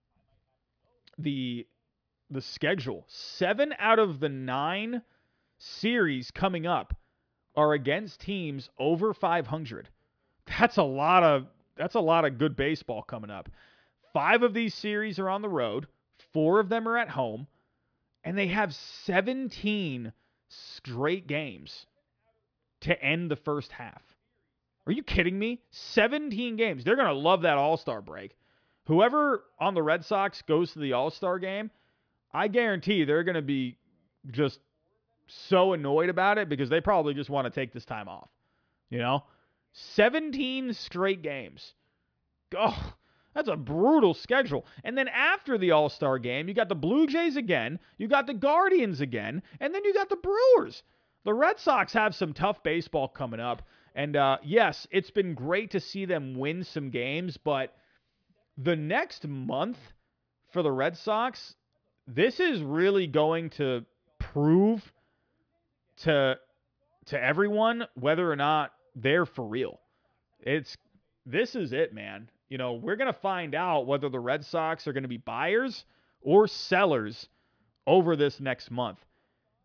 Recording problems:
high frequencies cut off; noticeable; nothing above 5.5 kHz

